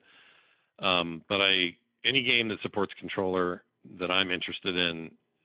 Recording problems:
phone-call audio; nothing above 3.5 kHz

